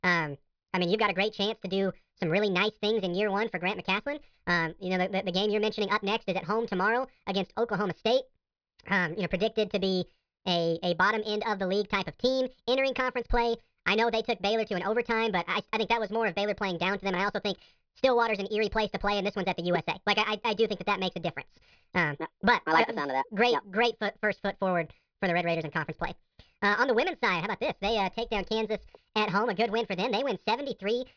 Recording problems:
wrong speed and pitch; too fast and too high; 1.5 times normal speed
high frequencies cut off; noticeable; nothing above 5.5 kHz

